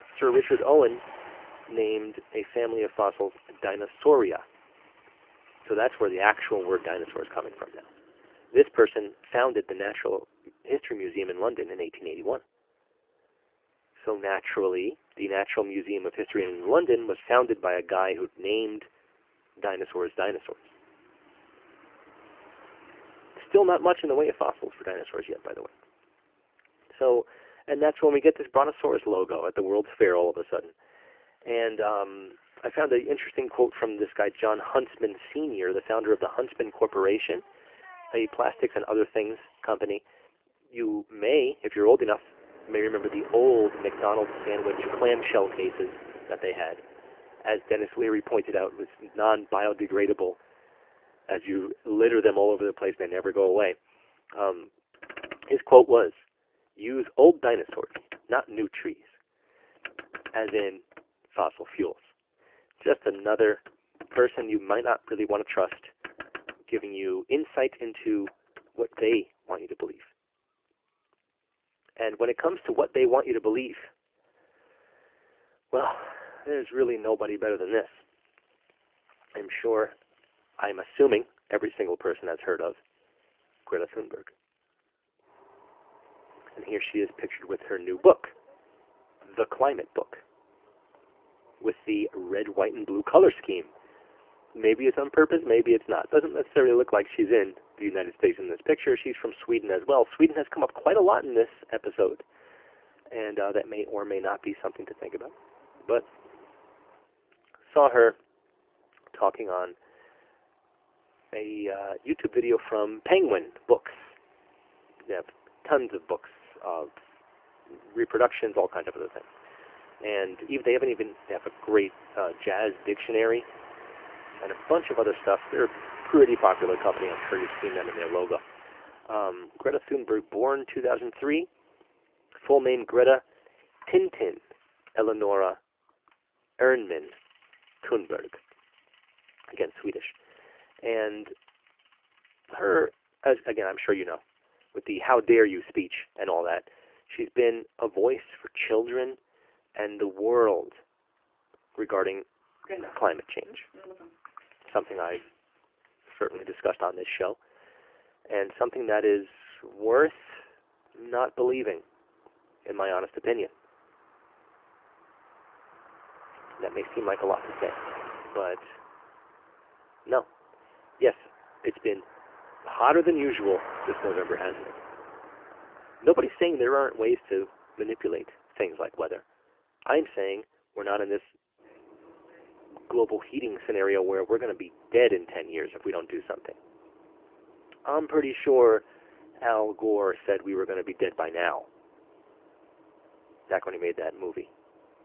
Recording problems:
phone-call audio; nothing above 3 kHz
traffic noise; noticeable; throughout; 20 dB below the speech

